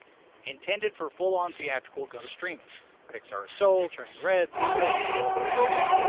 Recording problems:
phone-call audio; poor line; nothing above 3.5 kHz
household noises; very loud; throughout; 4 dB above the speech

